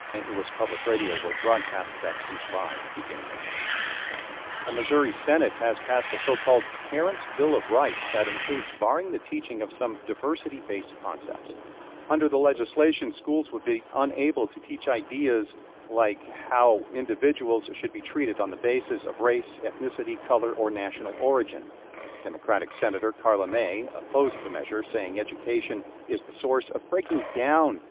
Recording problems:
phone-call audio; poor line; nothing above 3.5 kHz
wind in the background; loud; throughout; 10 dB below the speech

